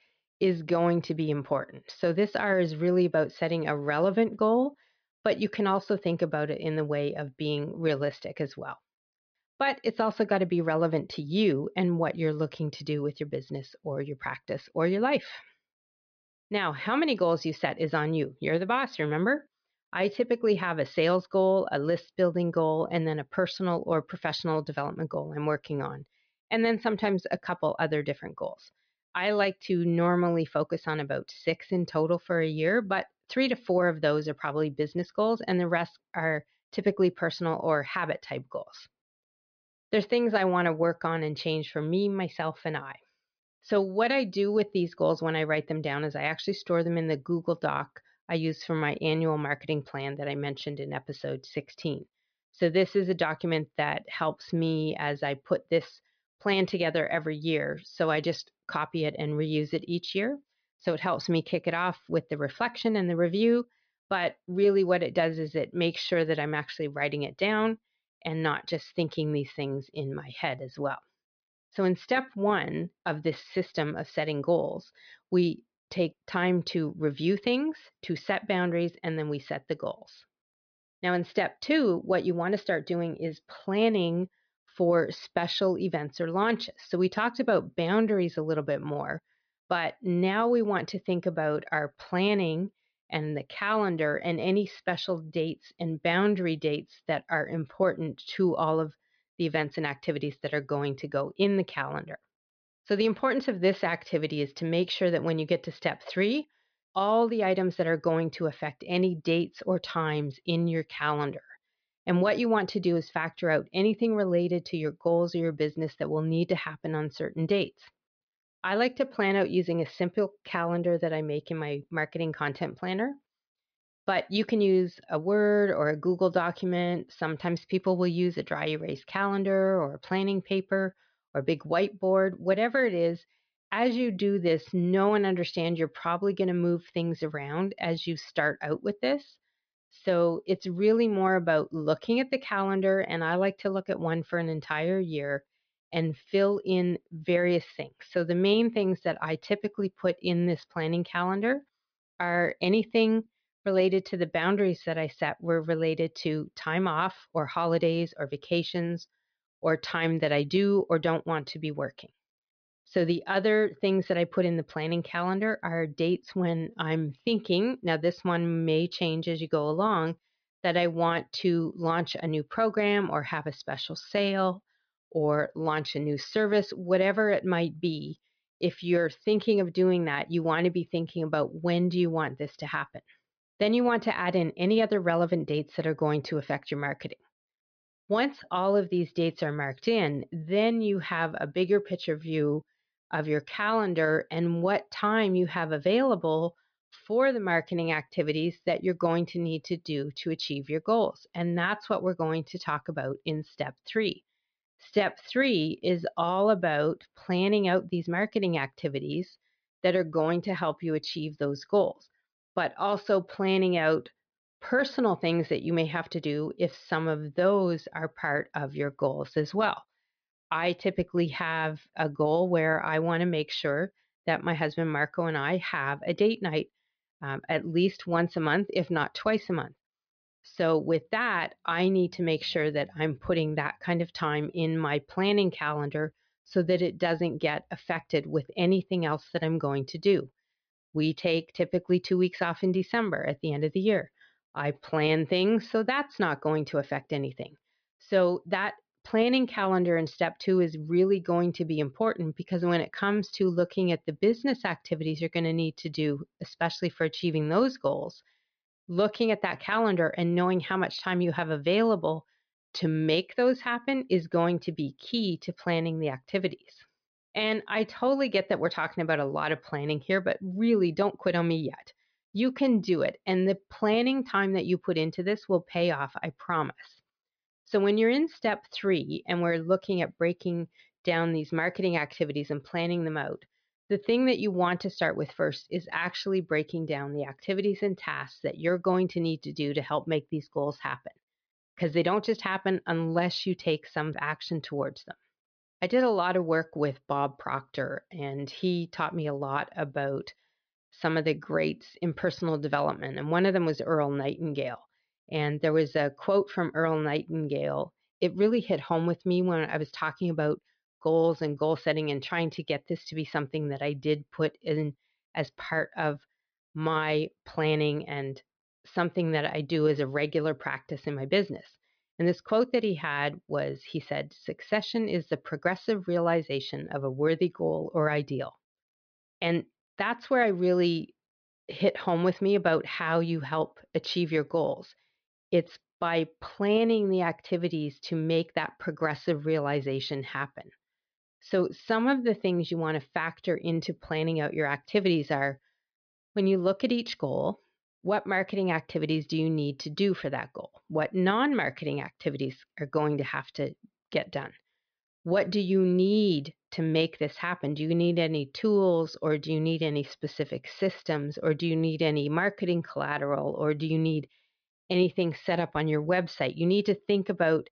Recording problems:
high frequencies cut off; noticeable; nothing above 5.5 kHz

